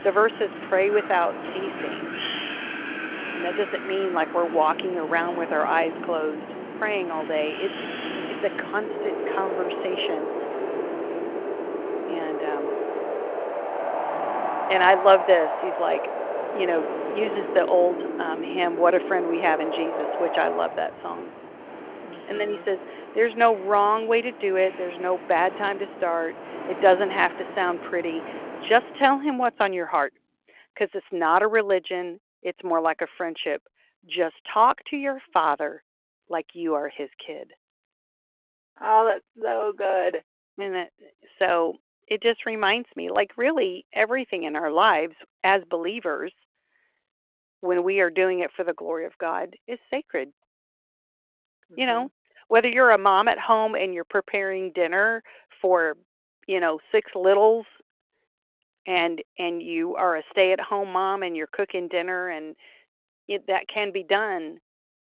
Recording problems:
phone-call audio
wind in the background; loud; until 29 s; 7 dB below the speech

